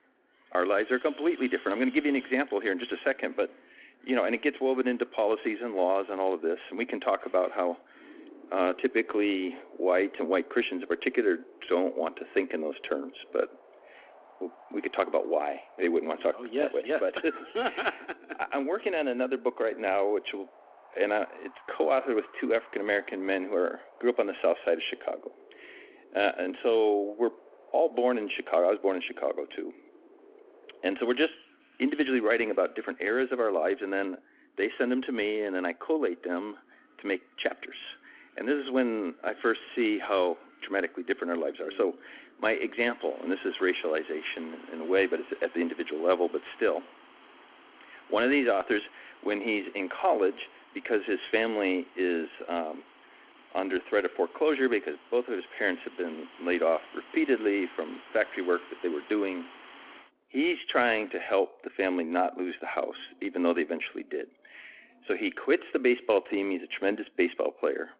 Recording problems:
phone-call audio
wind in the background; faint; throughout; 25 dB below the speech

